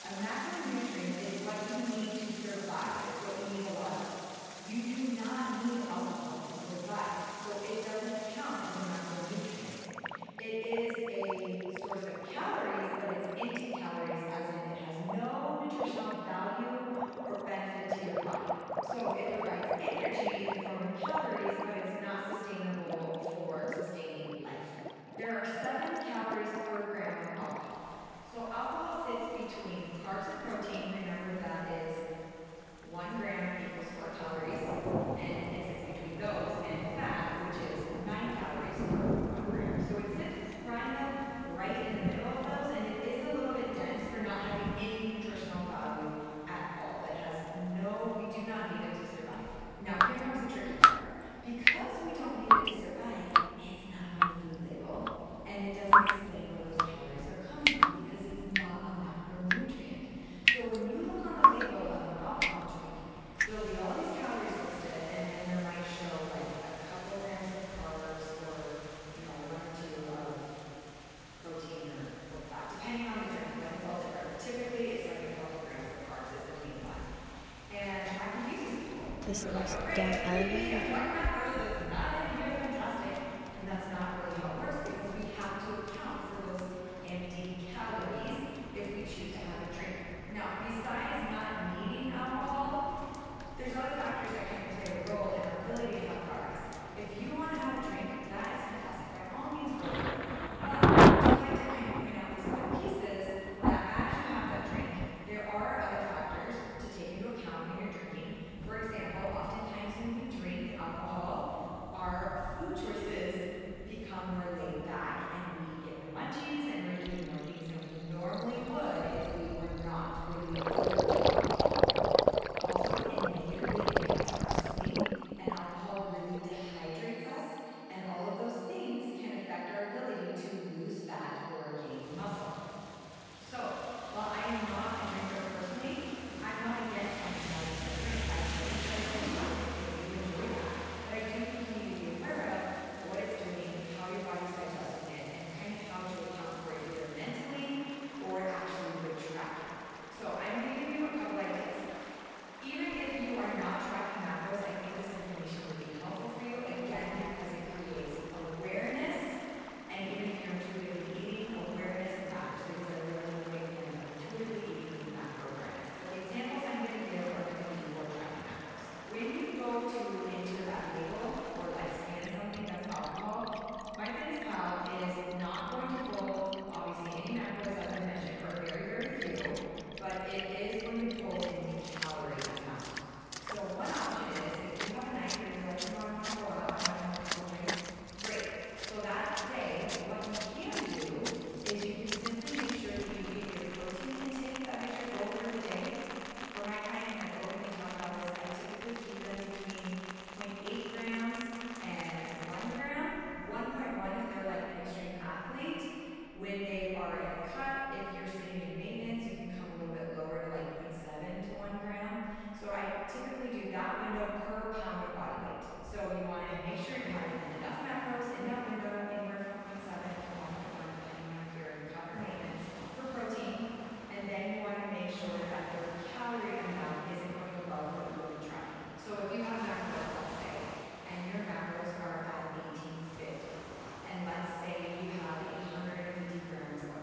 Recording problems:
room echo; strong; dies away in 2.6 s
off-mic speech; far
high frequencies cut off; noticeable; nothing above 8 kHz
rain or running water; very loud; throughout; 3 dB above the speech

